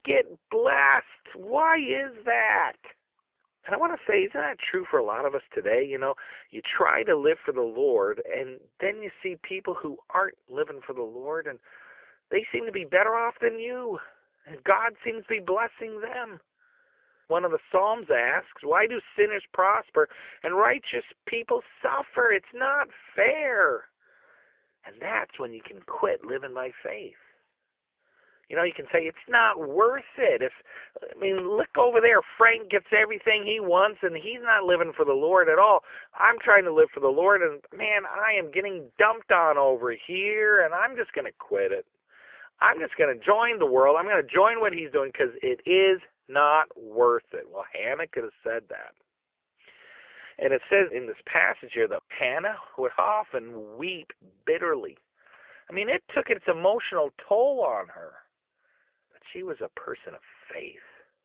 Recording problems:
phone-call audio; nothing above 3 kHz

